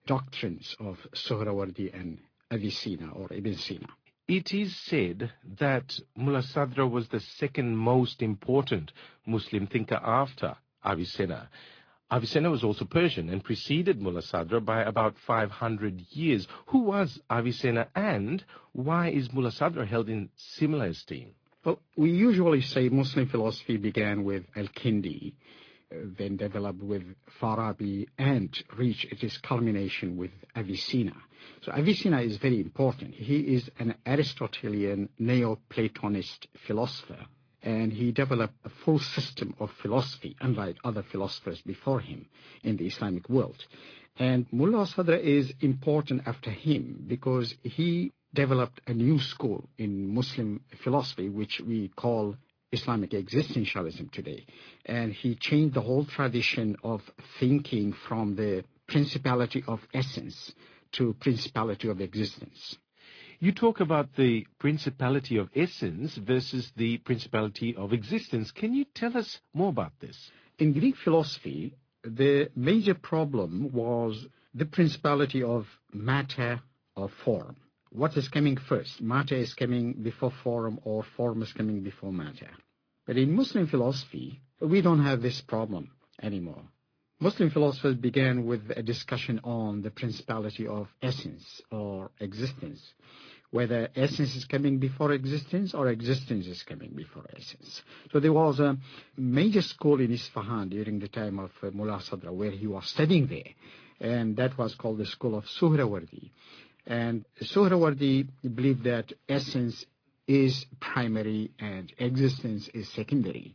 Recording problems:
high frequencies cut off; noticeable; nothing above 5 kHz
garbled, watery; slightly

